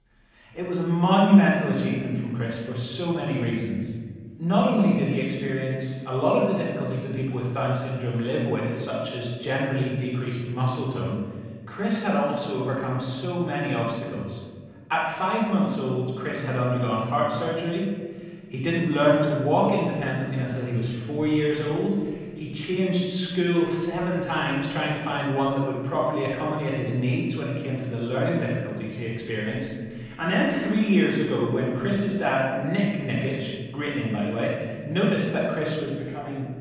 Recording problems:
room echo; strong; dies away in 1.6 s
off-mic speech; far
high frequencies cut off; severe; nothing above 4 kHz

